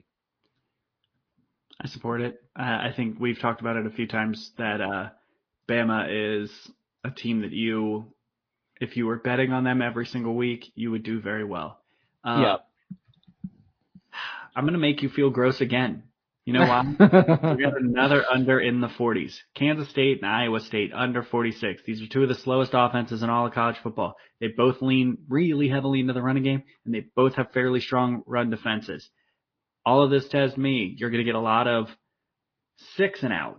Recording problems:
garbled, watery; slightly; nothing above 5.5 kHz
high frequencies cut off; slight

